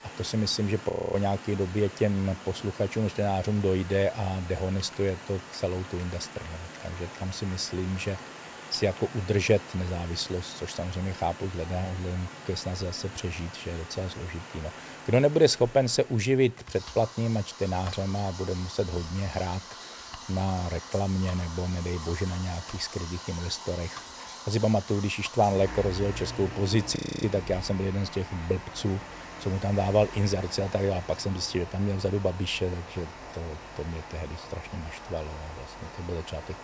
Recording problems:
high frequencies cut off; noticeable; nothing above 8 kHz
rain or running water; noticeable; throughout; 15 dB below the speech
household noises; faint; throughout; 25 dB below the speech
audio freezing; at 1 s and at 27 s

